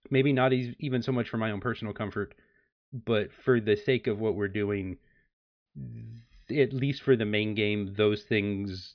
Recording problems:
high frequencies cut off; noticeable; nothing above 5.5 kHz

